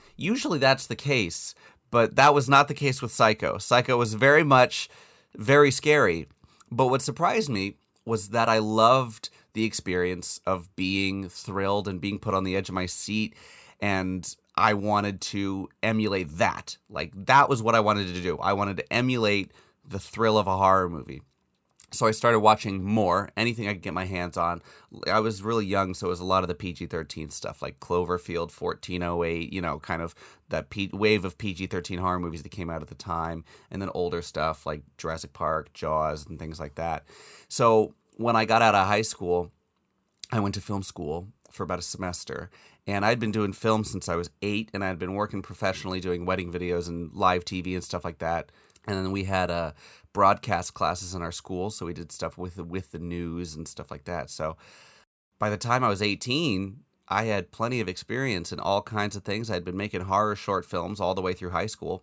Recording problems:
high frequencies cut off; noticeable; nothing above 8 kHz

